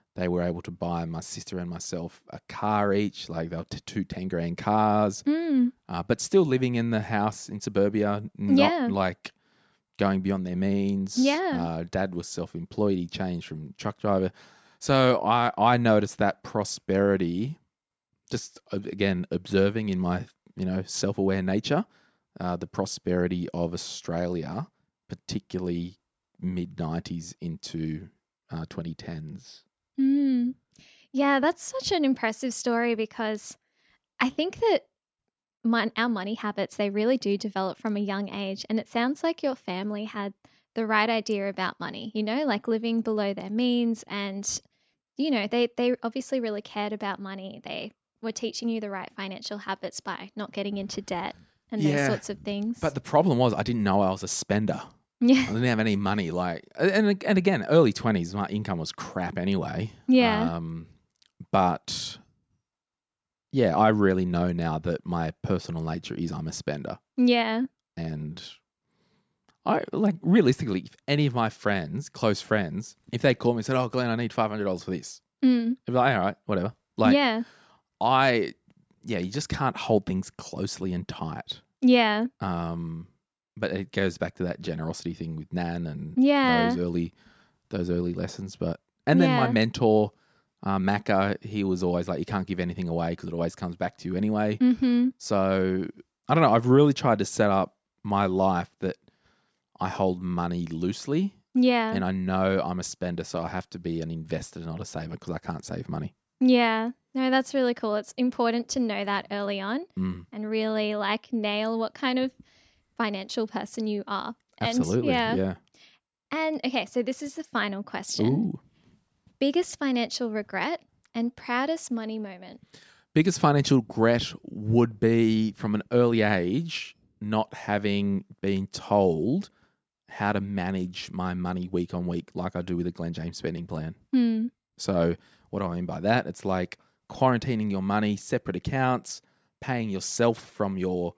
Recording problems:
high frequencies cut off; noticeable; nothing above 8 kHz

